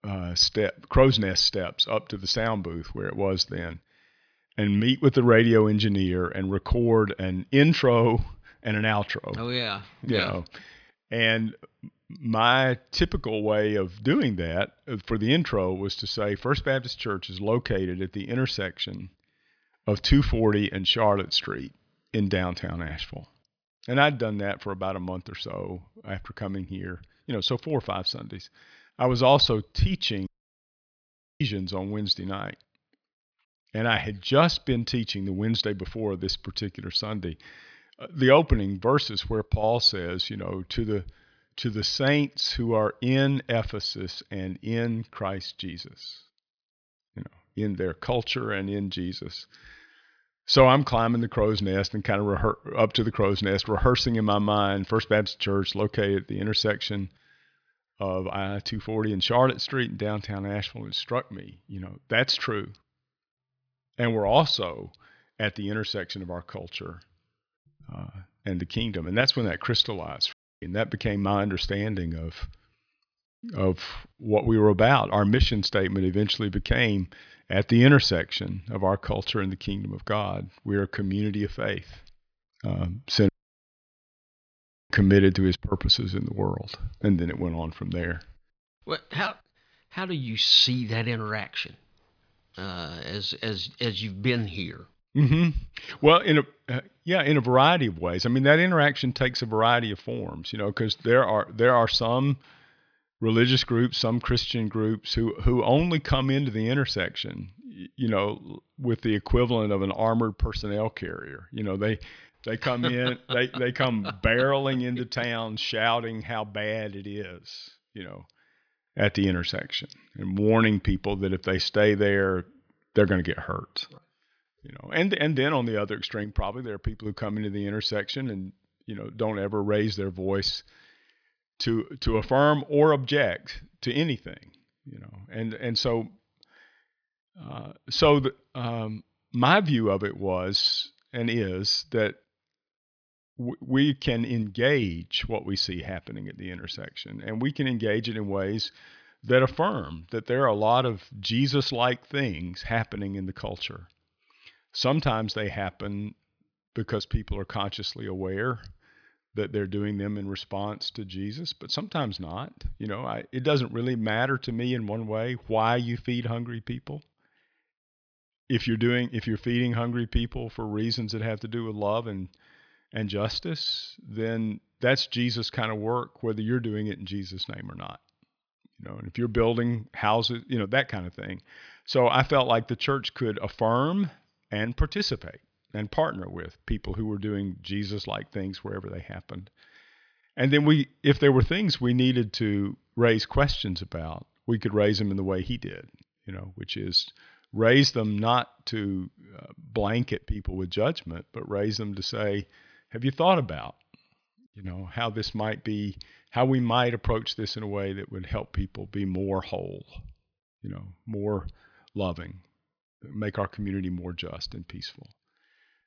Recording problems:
high frequencies cut off; noticeable; nothing above 5.5 kHz
audio cutting out; at 30 s for 1 s, at 1:10 and at 1:23 for 1.5 s

